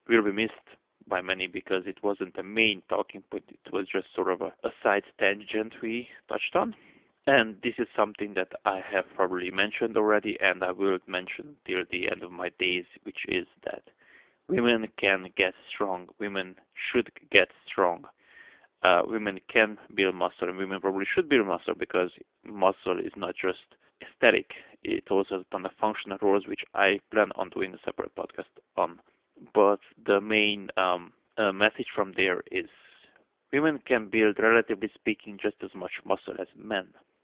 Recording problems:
phone-call audio; poor line; nothing above 3.5 kHz

